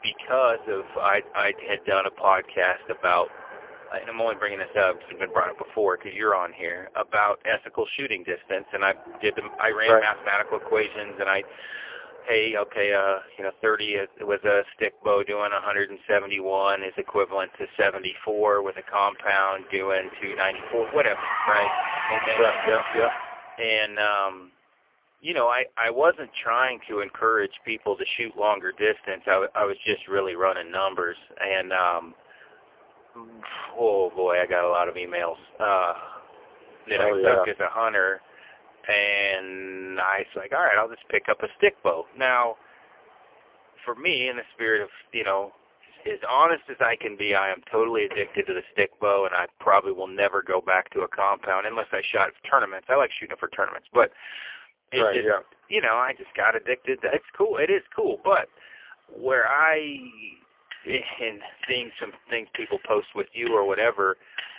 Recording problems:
phone-call audio; poor line; nothing above 3.5 kHz
traffic noise; noticeable; throughout; 10 dB below the speech

